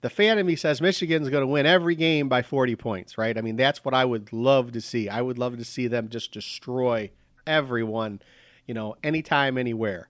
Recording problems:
high frequencies cut off; noticeable; nothing above 8 kHz

